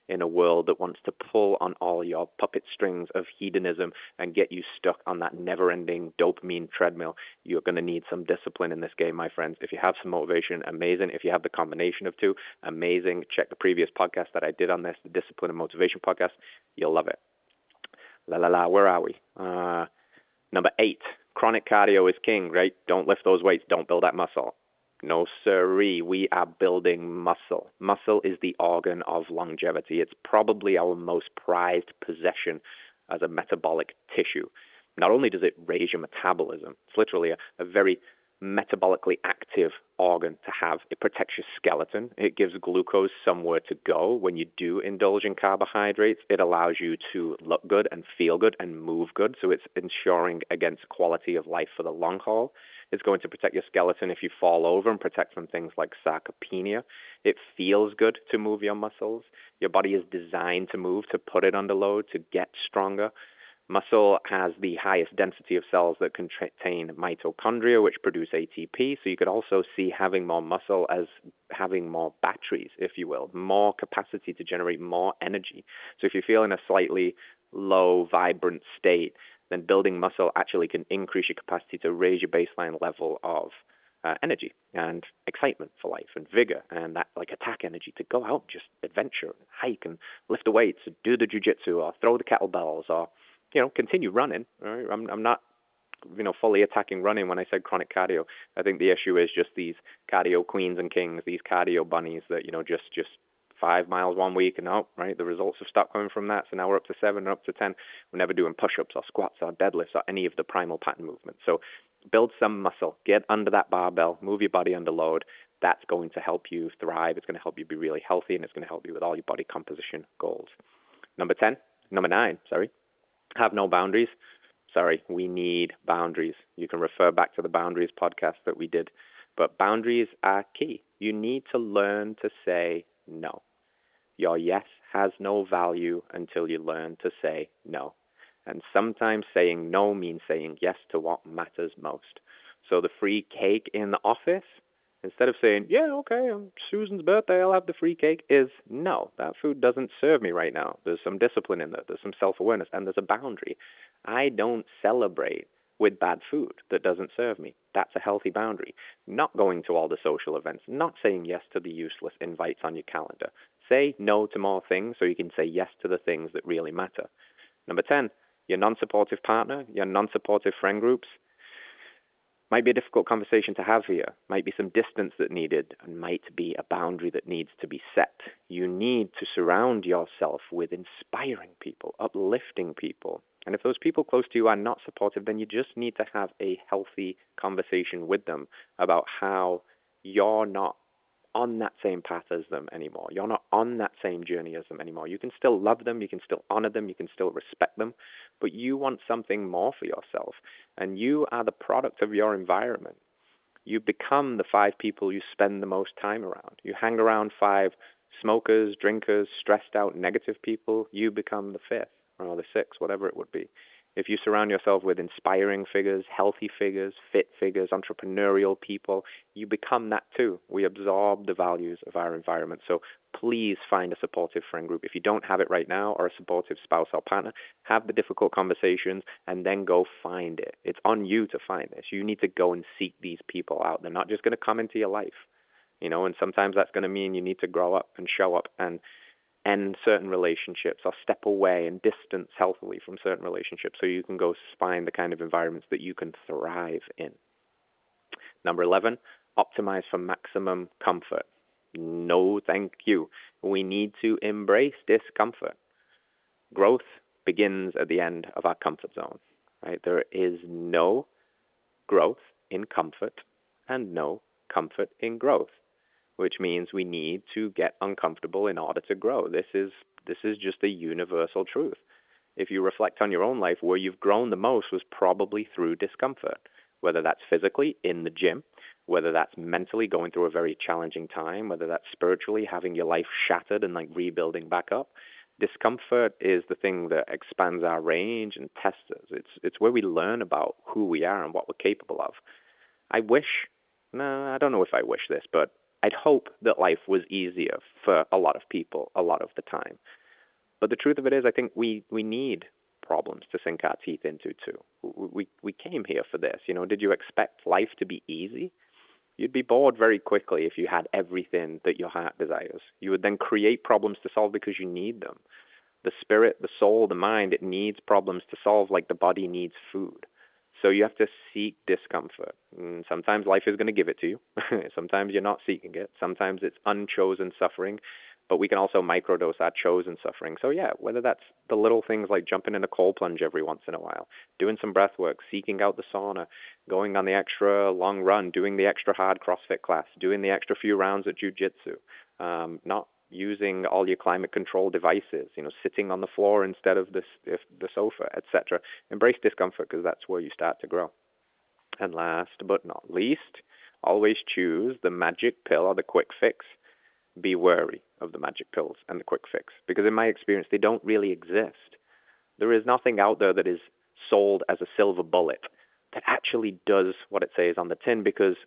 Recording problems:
phone-call audio; nothing above 3.5 kHz

